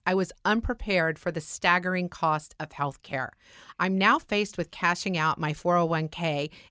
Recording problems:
high frequencies cut off; noticeable; nothing above 8 kHz

